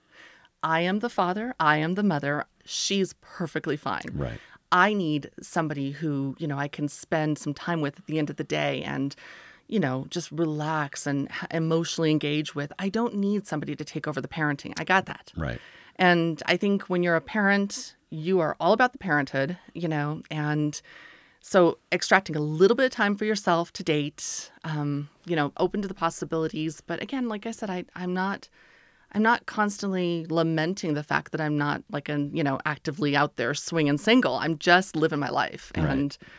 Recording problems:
high frequencies cut off; noticeable; nothing above 8 kHz

